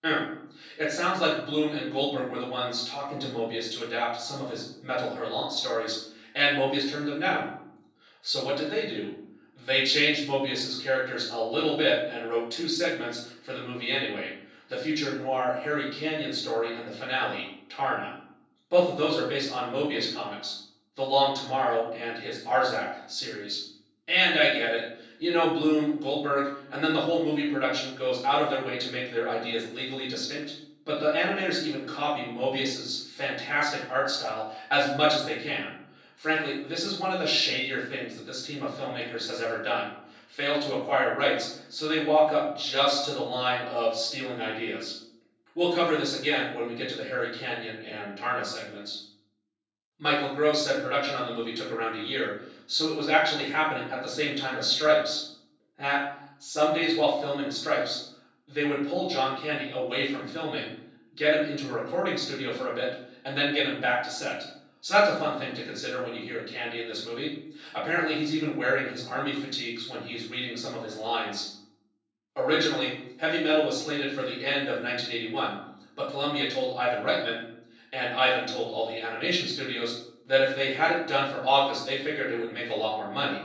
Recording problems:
off-mic speech; far
room echo; noticeable; dies away in 0.6 s
thin; somewhat; fading below 450 Hz
high frequencies cut off; noticeable; nothing above 8 kHz

